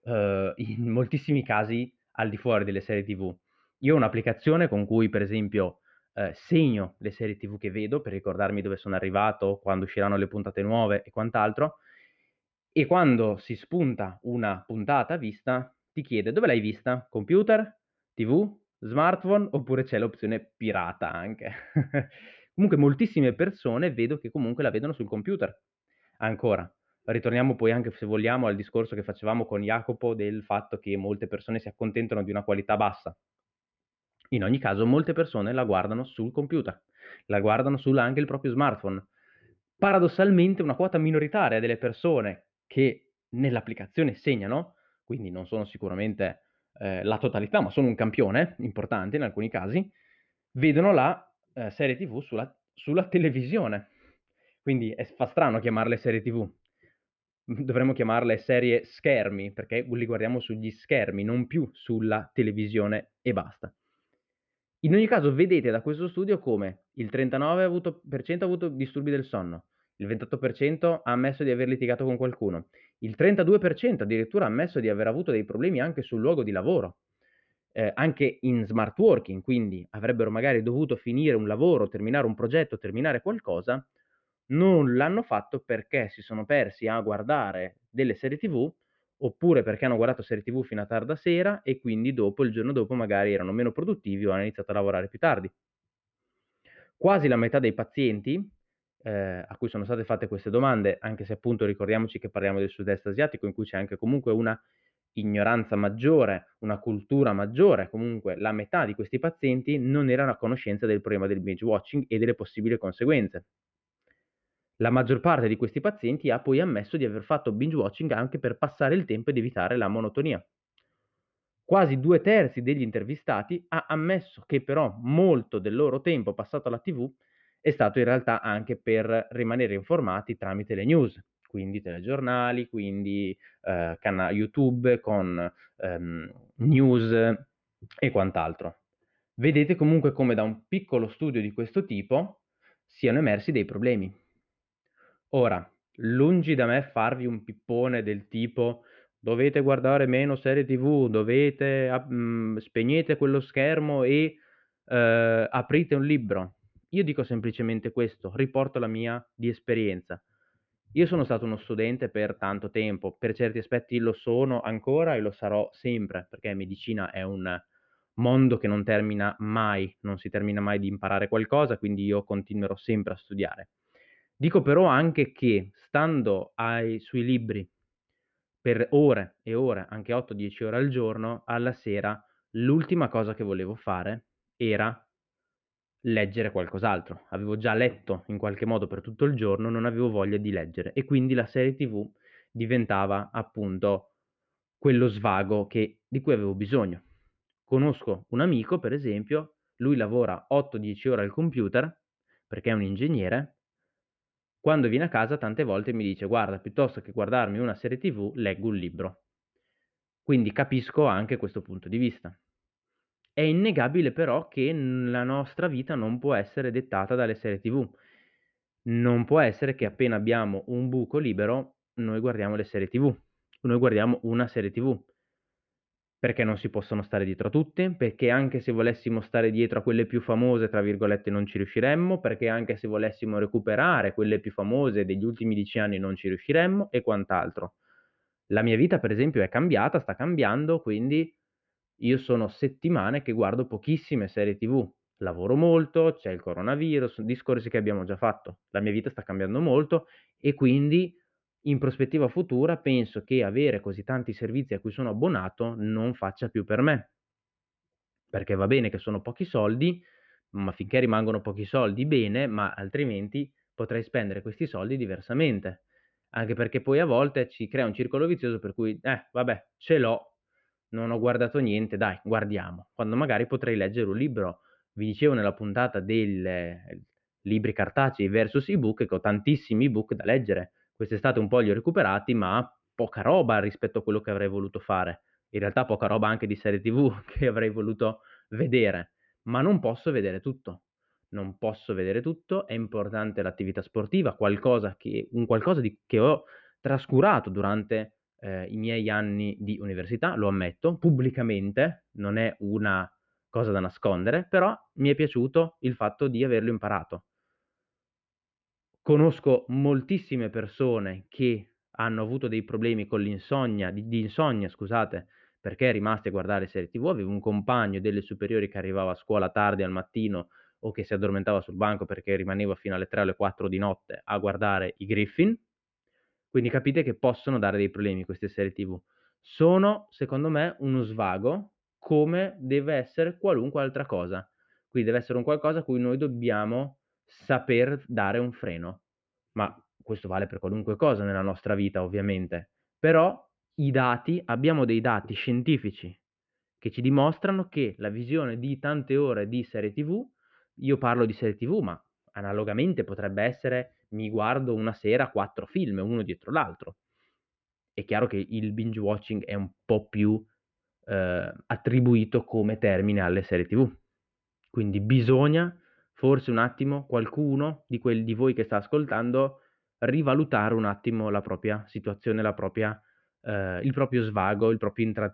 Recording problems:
muffled; very; fading above 2.5 kHz
high frequencies cut off; slight; nothing above 8 kHz

